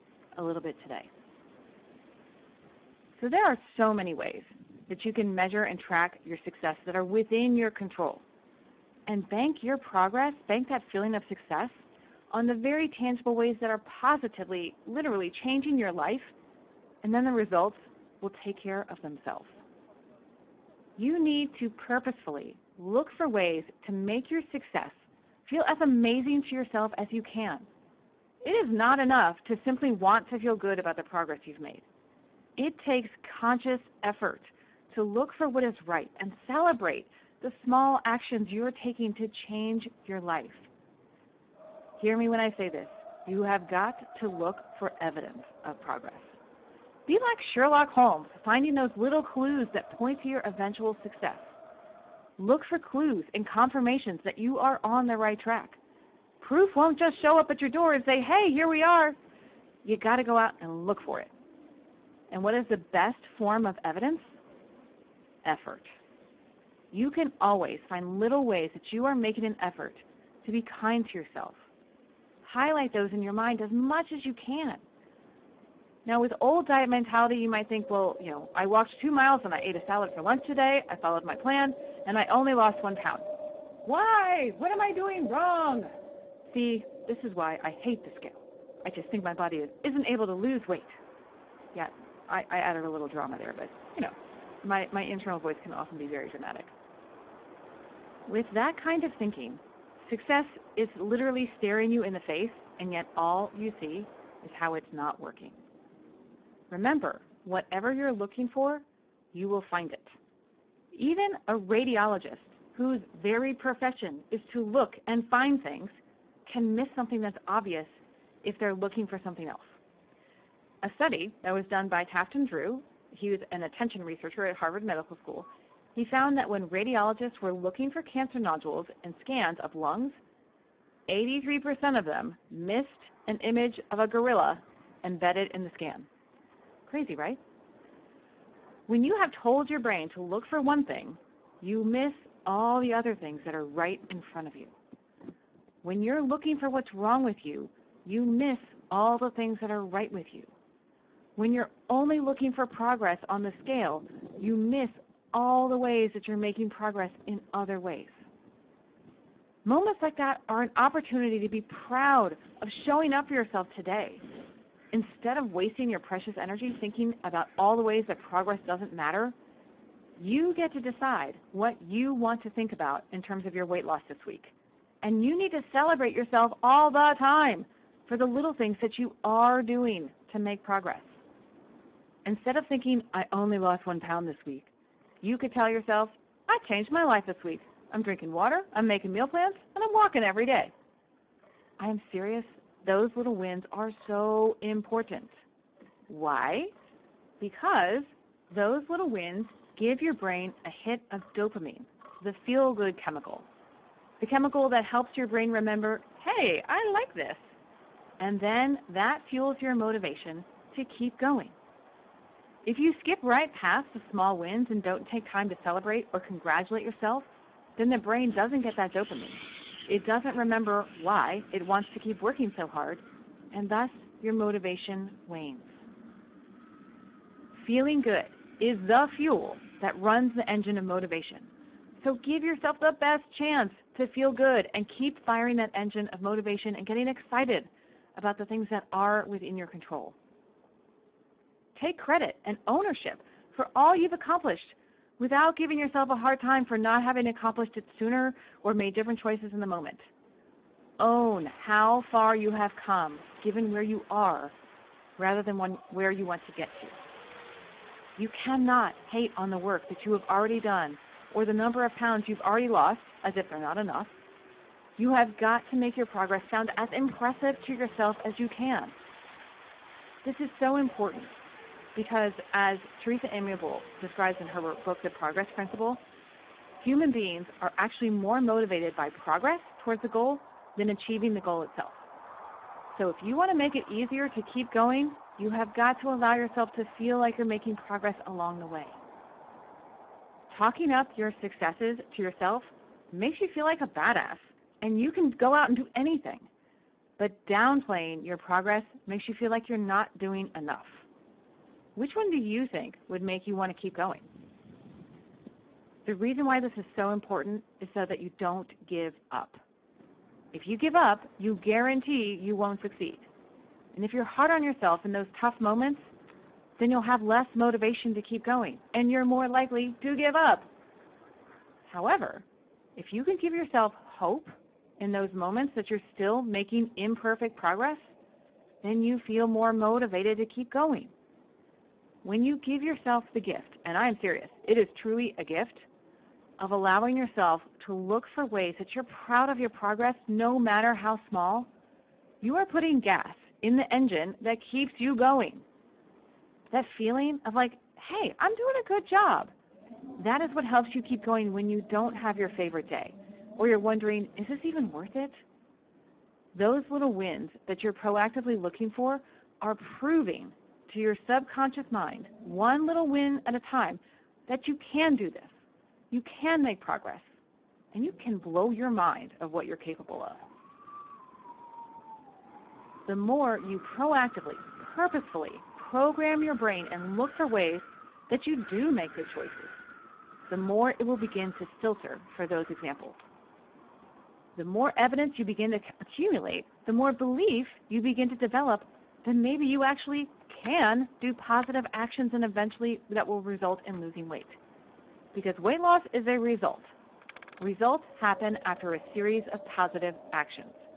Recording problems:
phone-call audio; poor line
wind in the background; faint; throughout; 25 dB below the speech

